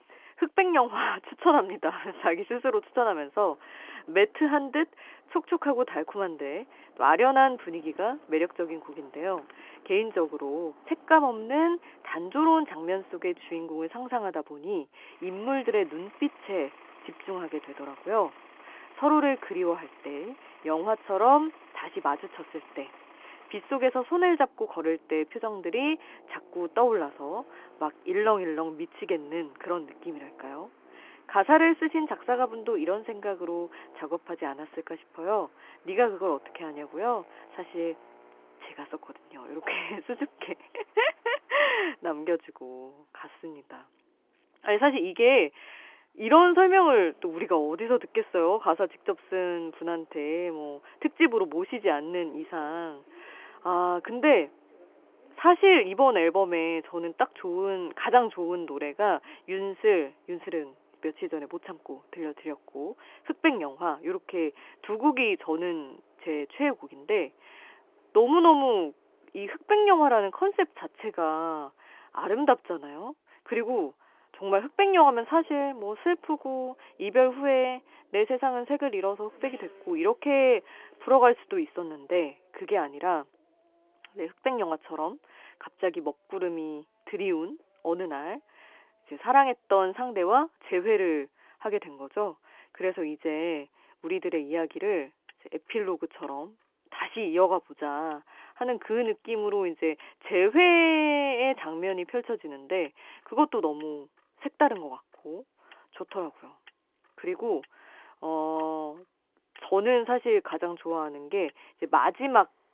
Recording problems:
phone-call audio
traffic noise; faint; throughout; 30 dB below the speech

